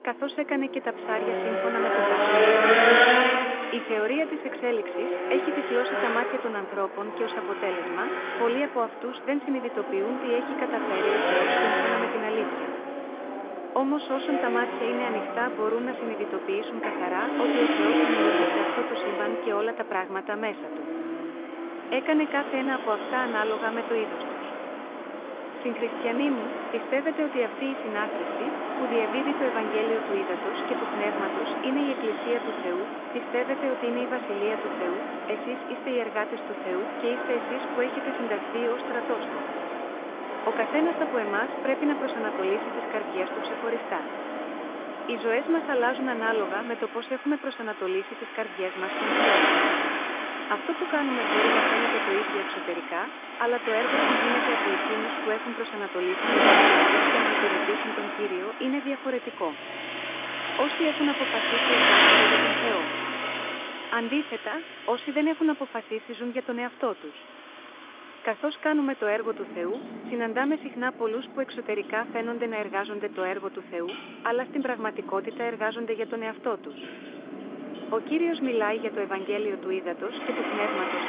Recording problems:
phone-call audio; nothing above 3.5 kHz
traffic noise; very loud; throughout; 3 dB above the speech

